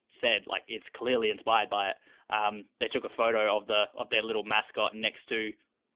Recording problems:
phone-call audio; nothing above 3.5 kHz

